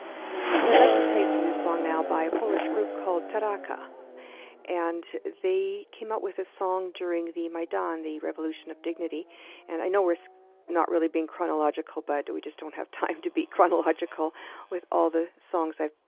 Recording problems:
phone-call audio; nothing above 3.5 kHz
traffic noise; very loud; throughout; 3 dB above the speech

